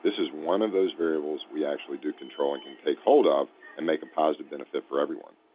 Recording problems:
phone-call audio; nothing above 3.5 kHz
traffic noise; faint; throughout; 25 dB below the speech

